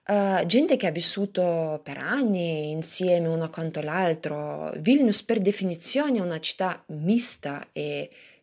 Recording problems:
high frequencies cut off; severe; nothing above 4 kHz

